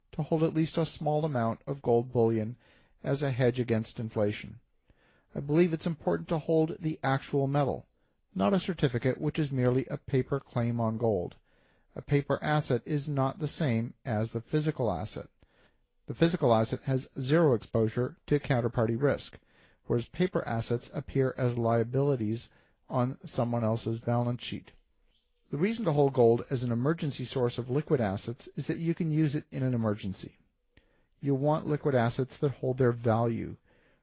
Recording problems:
high frequencies cut off; severe; nothing above 4 kHz
garbled, watery; slightly

